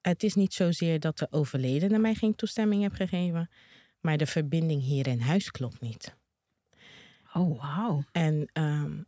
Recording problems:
high frequencies cut off; noticeable; nothing above 8 kHz

